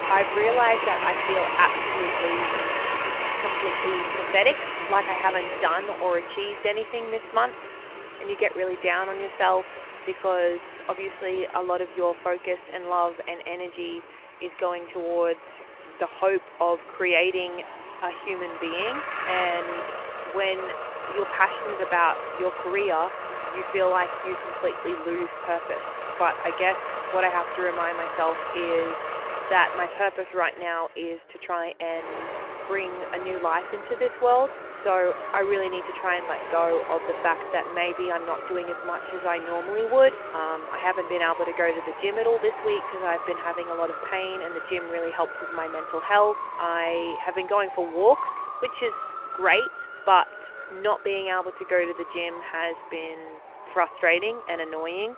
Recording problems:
phone-call audio
traffic noise; loud; throughout; 6 dB below the speech

